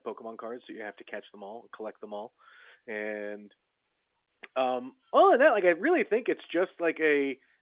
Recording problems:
phone-call audio; nothing above 3.5 kHz

